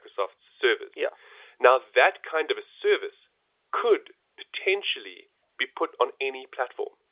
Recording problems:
phone-call audio; nothing above 3.5 kHz

